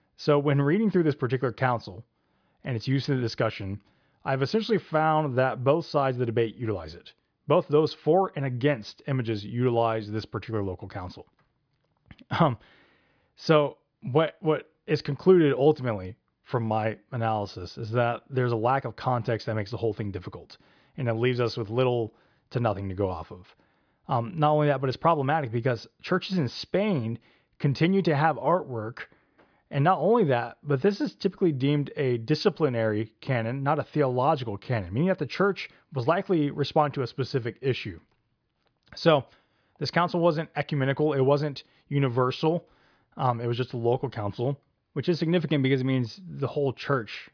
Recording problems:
high frequencies cut off; noticeable; nothing above 5.5 kHz

